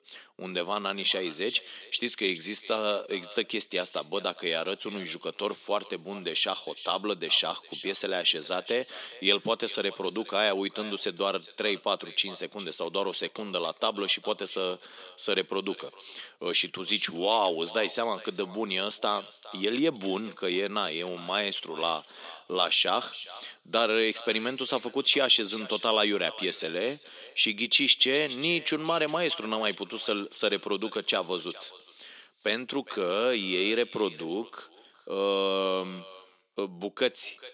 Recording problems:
high frequencies cut off; severe; nothing above 4 kHz
echo of what is said; noticeable; throughout; 410 ms later, 15 dB below the speech
thin; somewhat; fading below 400 Hz

